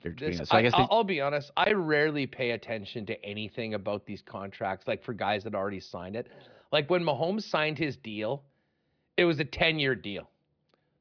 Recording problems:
high frequencies cut off; noticeable; nothing above 5.5 kHz

